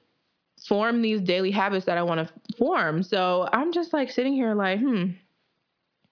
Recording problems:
high frequencies cut off; noticeable; nothing above 5.5 kHz
squashed, flat; somewhat

